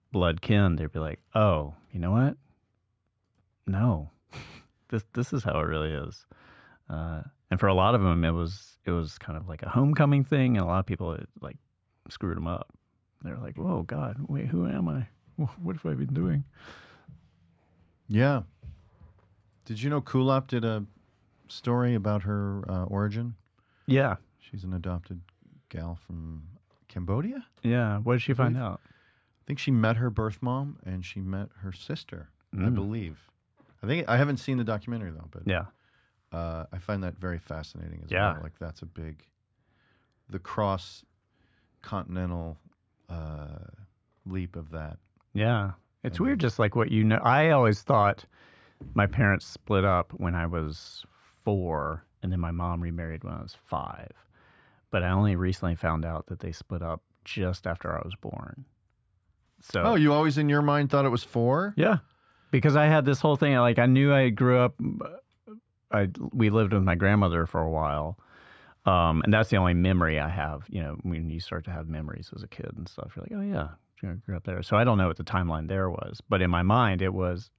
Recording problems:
high frequencies cut off; noticeable; nothing above 8 kHz
muffled; very slightly; fading above 3.5 kHz

